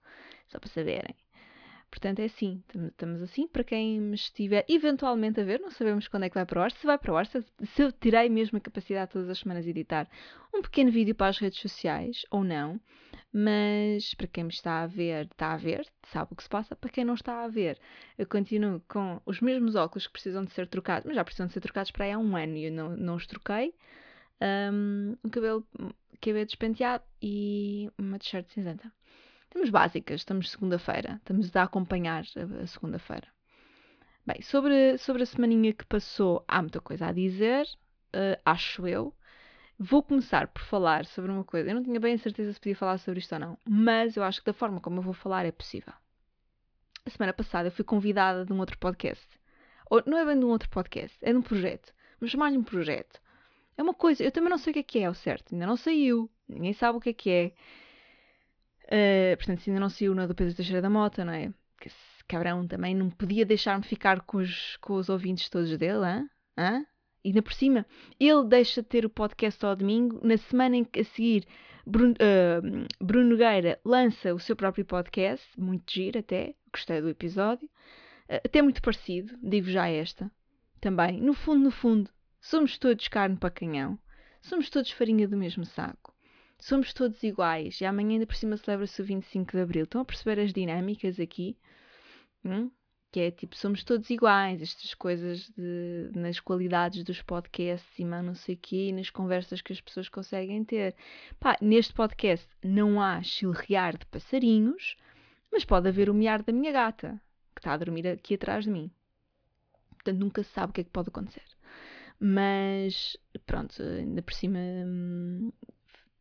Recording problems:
high frequencies cut off; noticeable; nothing above 5.5 kHz

